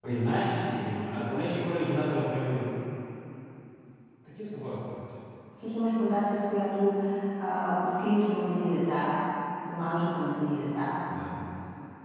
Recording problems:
room echo; strong; dies away in 3 s
off-mic speech; far
high frequencies cut off; severe; nothing above 4 kHz

